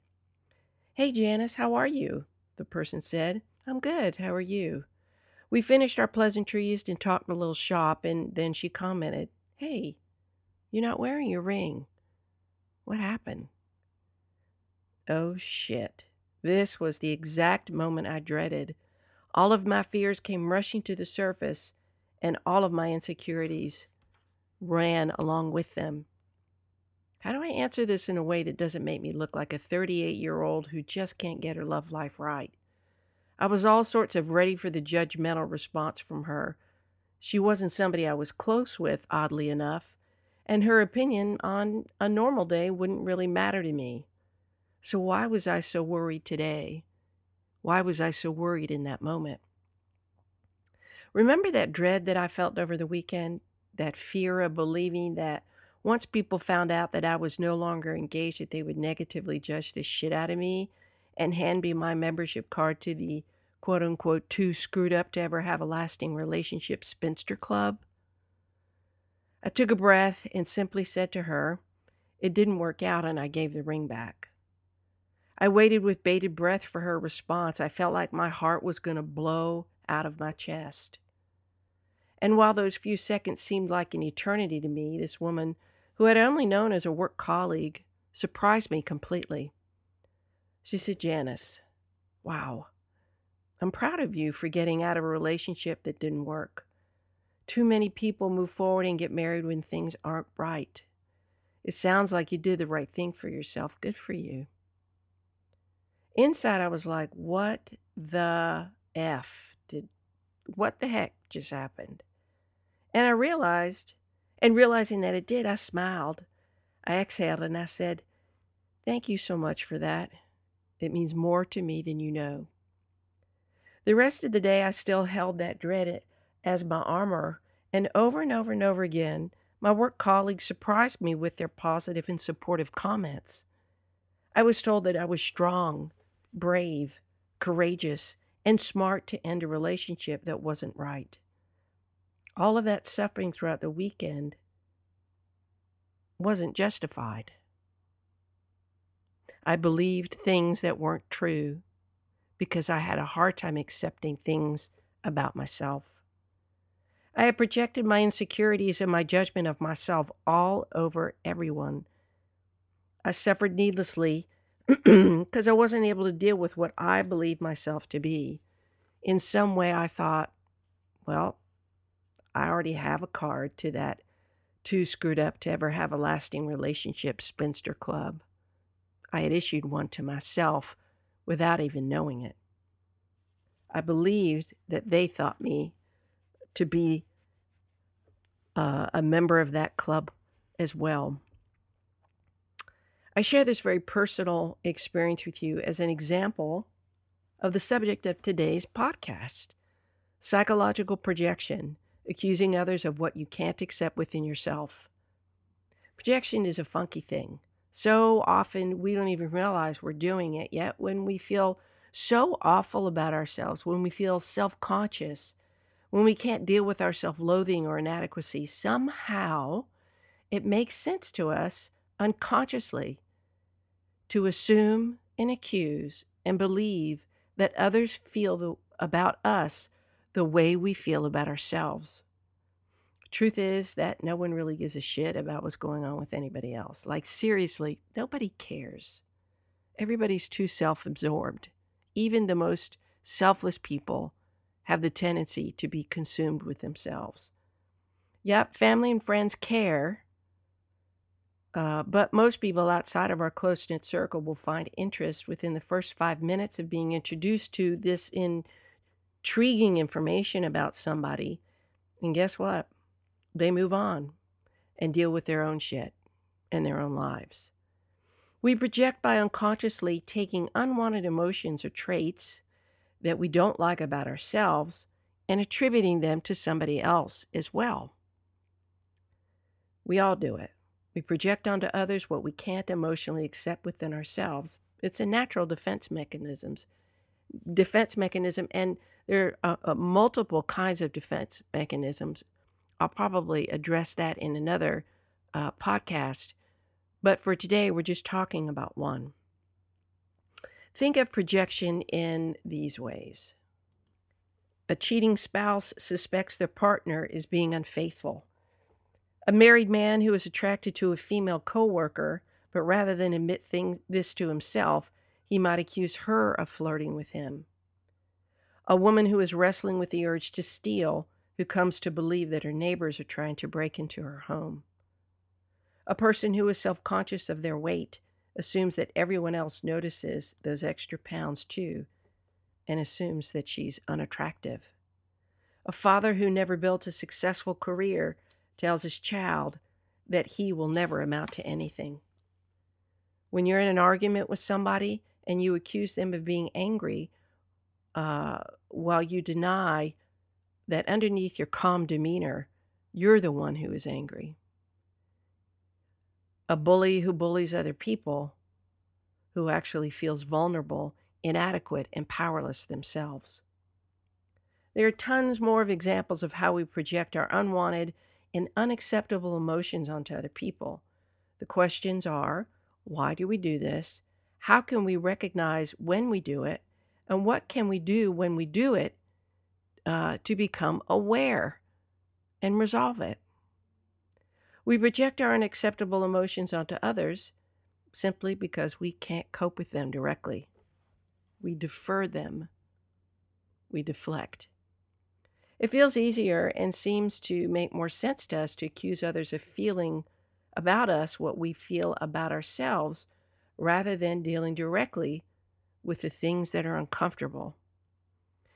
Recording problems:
high frequencies cut off; severe; nothing above 4 kHz

